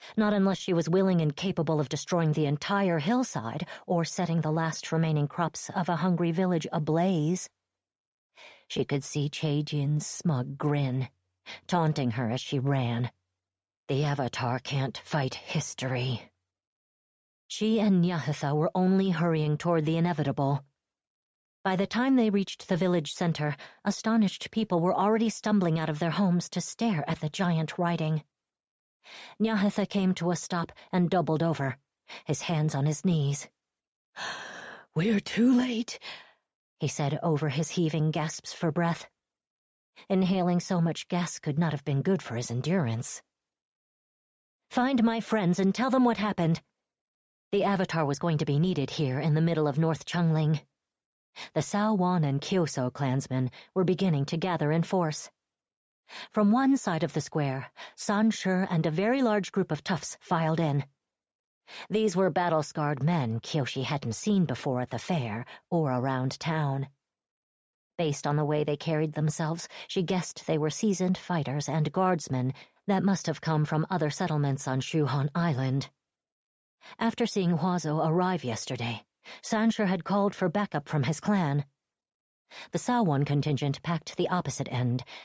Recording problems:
high frequencies cut off; noticeable; nothing above 8 kHz

